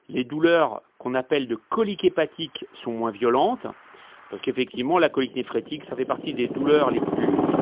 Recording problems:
phone-call audio; poor line; nothing above 3.5 kHz
traffic noise; loud; throughout; 3 dB below the speech

